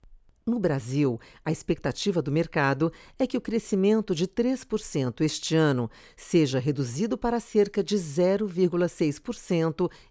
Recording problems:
high frequencies cut off; noticeable; nothing above 8 kHz

